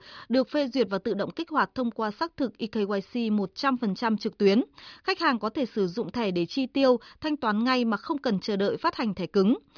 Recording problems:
high frequencies cut off; noticeable; nothing above 5.5 kHz

